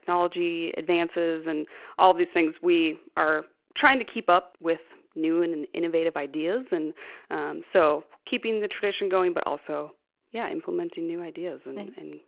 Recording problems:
phone-call audio

